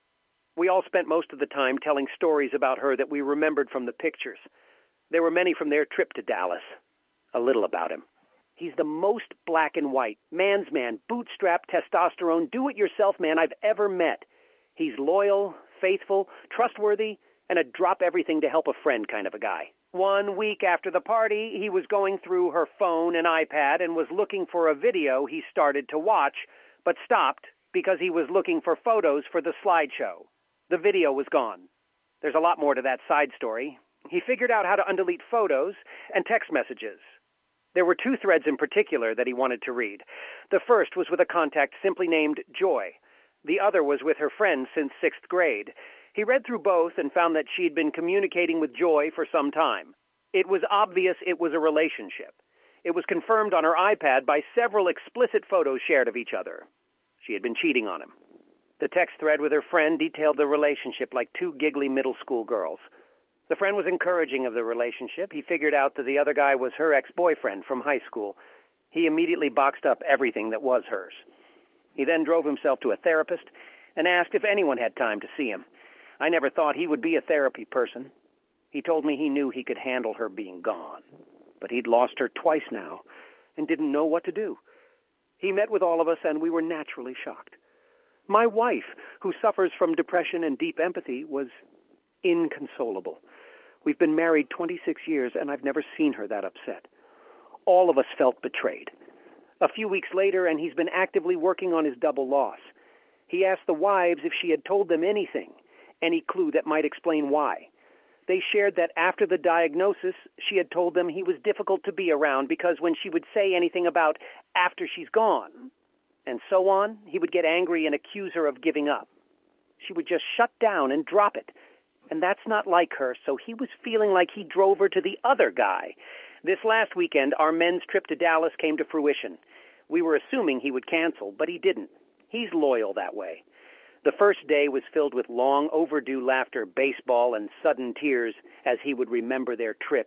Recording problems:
phone-call audio

